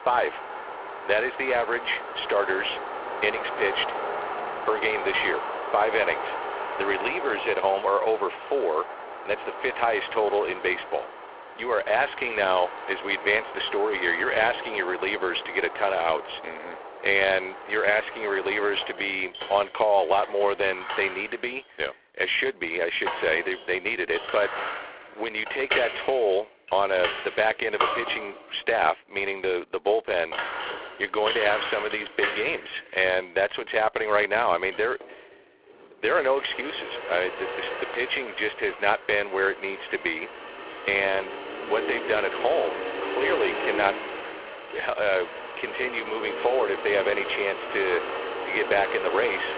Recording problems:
phone-call audio; poor line
traffic noise; loud; throughout; 8 dB below the speech

